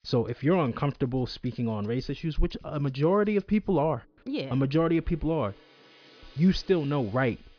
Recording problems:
high frequencies cut off; noticeable; nothing above 5.5 kHz
background music; faint; throughout; 30 dB below the speech

